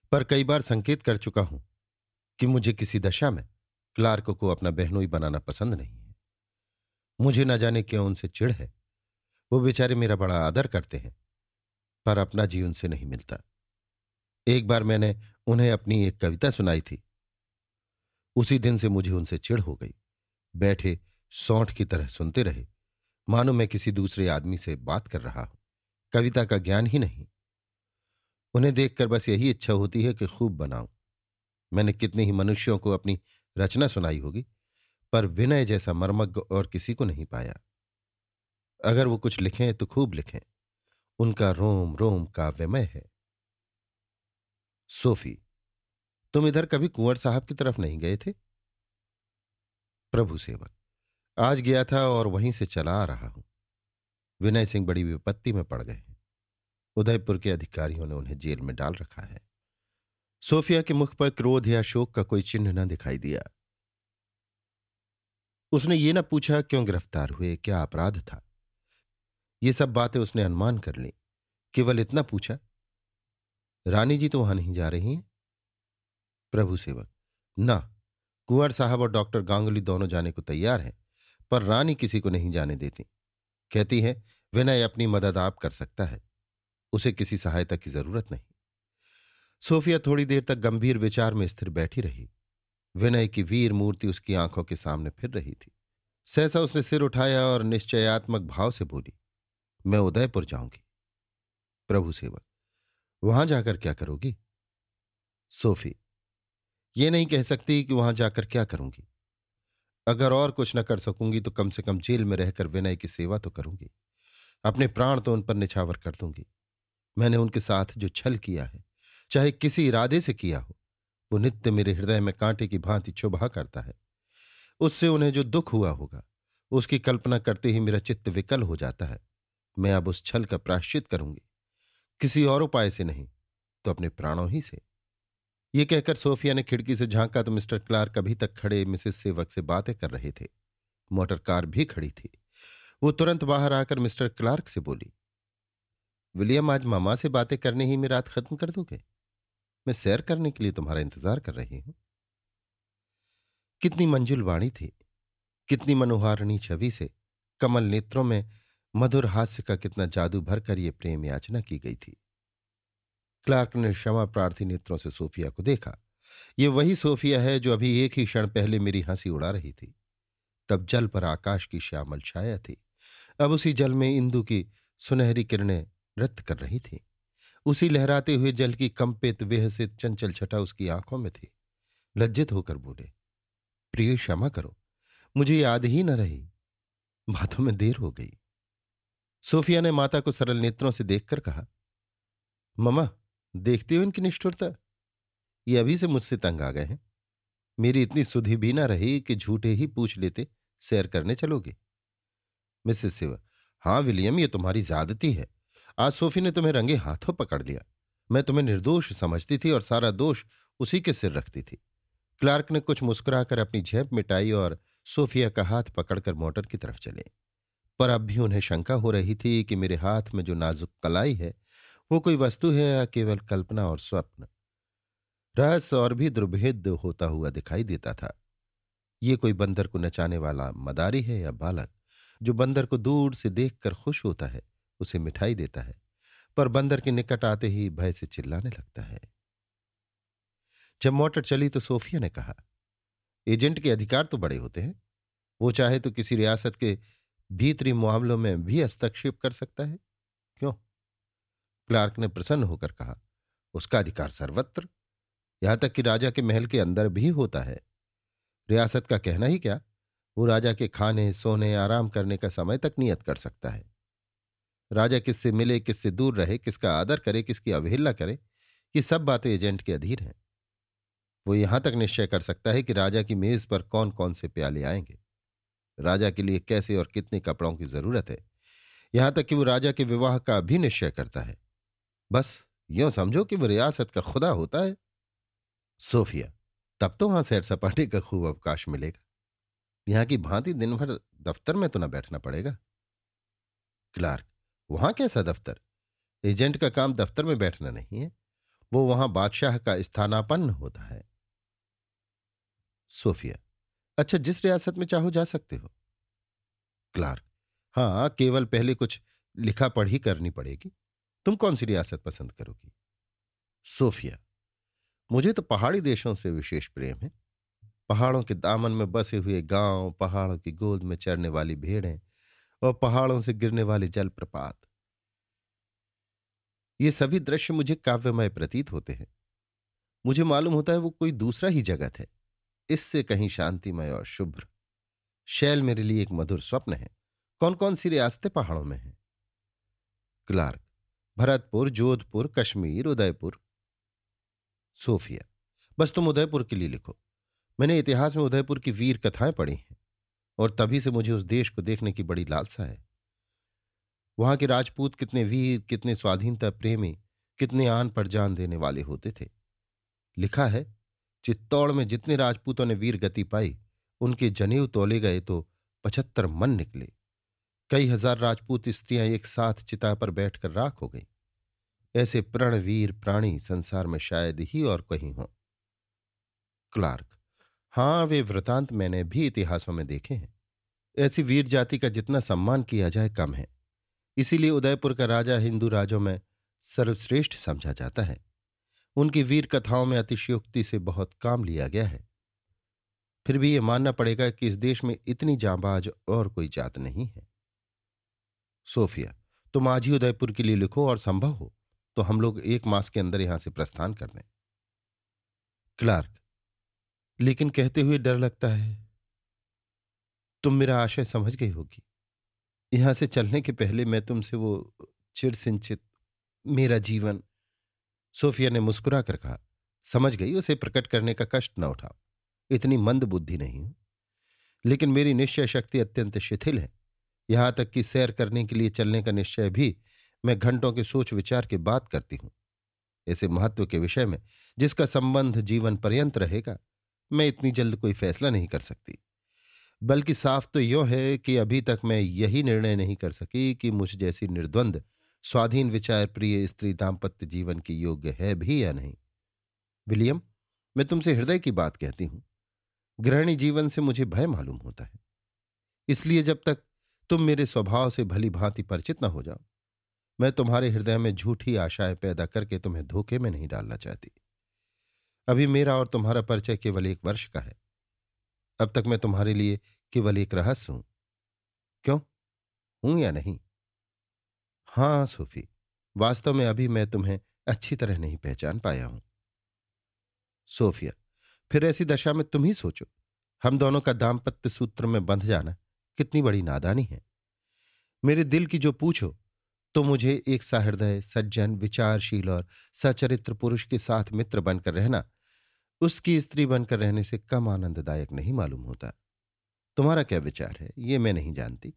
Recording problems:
high frequencies cut off; severe; nothing above 4 kHz

